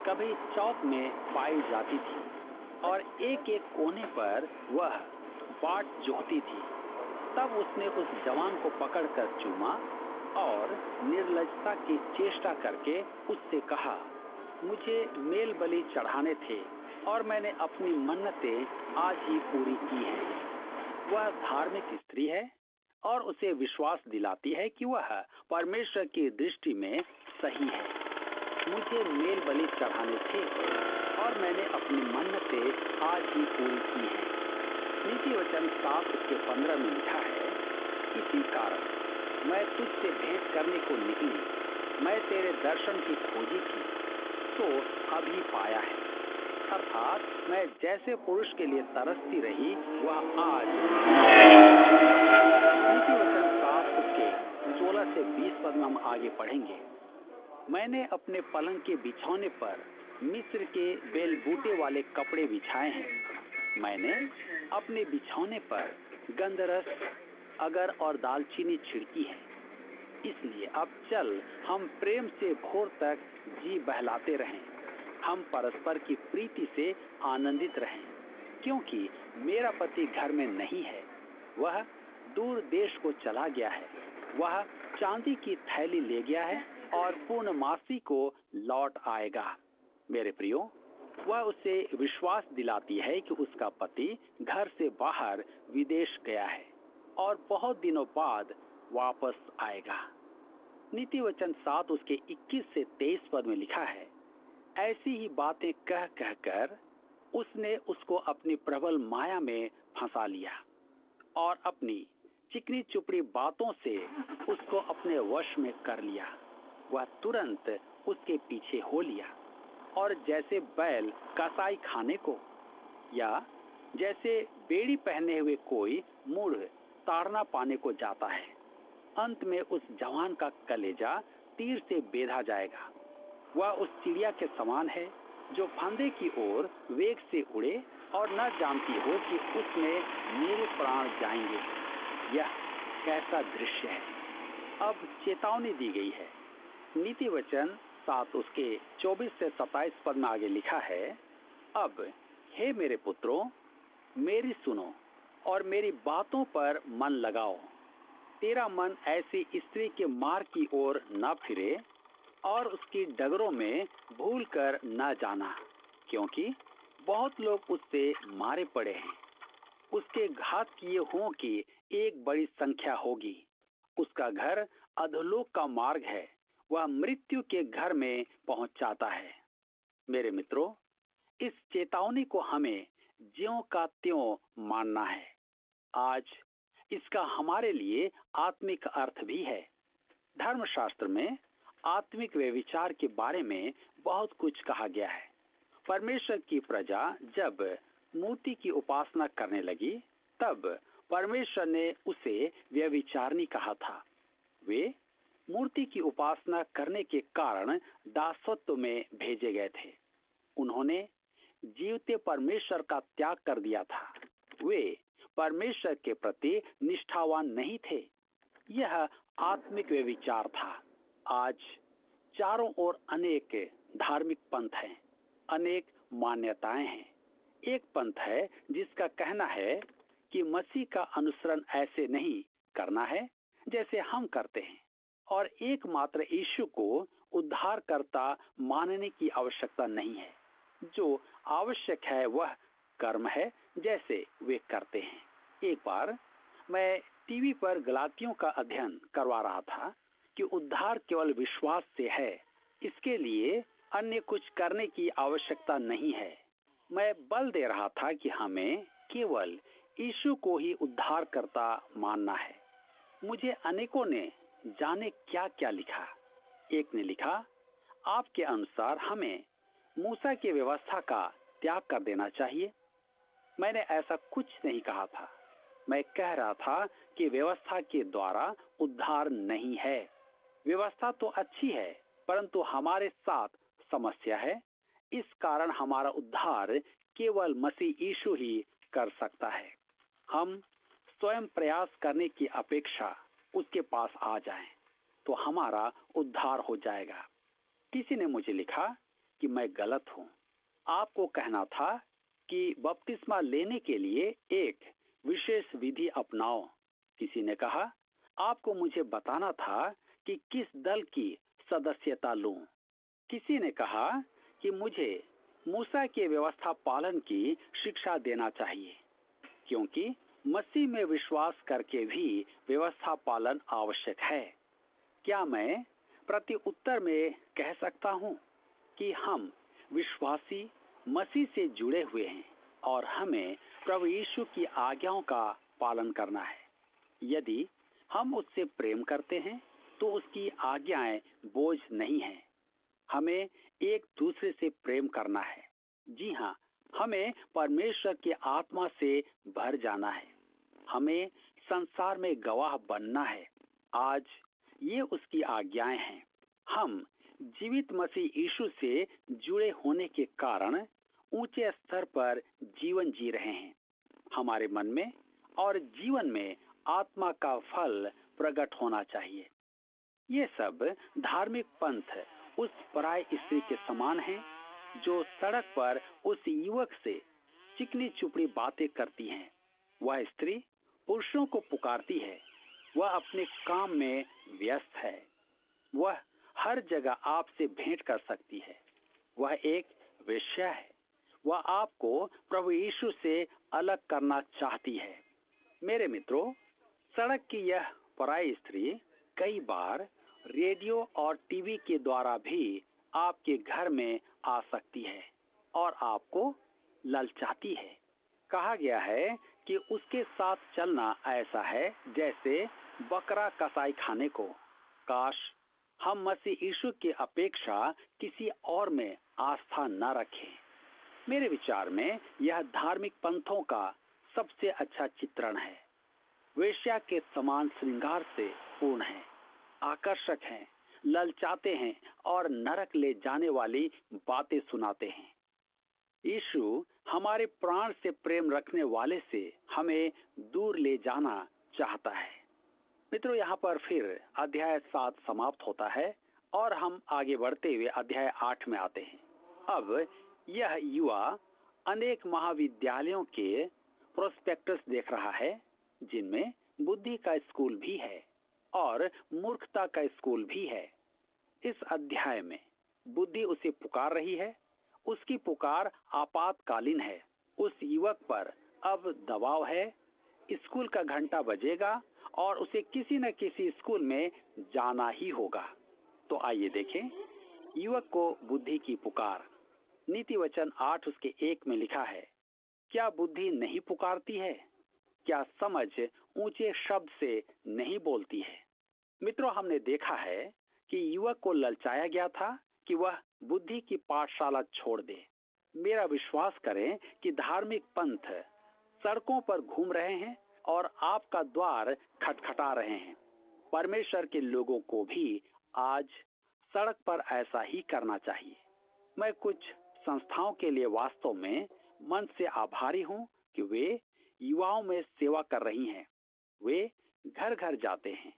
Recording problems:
phone-call audio; nothing above 3.5 kHz
traffic noise; very loud; throughout; 3 dB above the speech

